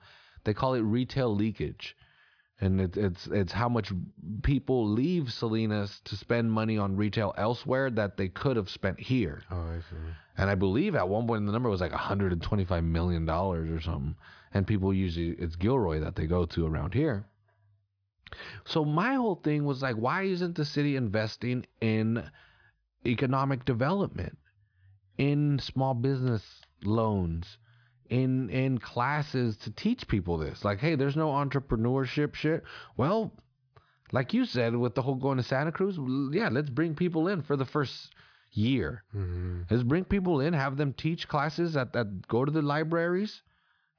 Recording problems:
high frequencies cut off; noticeable; nothing above 5.5 kHz

